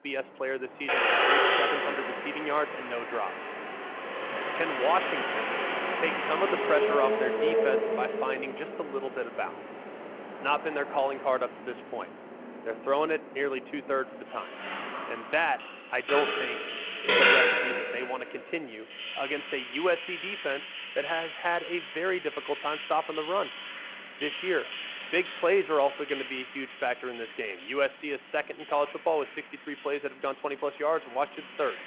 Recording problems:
phone-call audio
traffic noise; very loud; throughout; 1 dB above the speech

